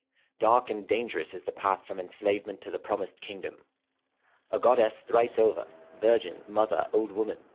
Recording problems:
phone-call audio; poor line
traffic noise; faint; throughout; 25 dB below the speech

